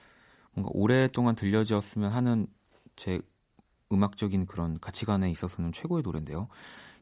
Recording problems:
high frequencies cut off; severe; nothing above 4 kHz

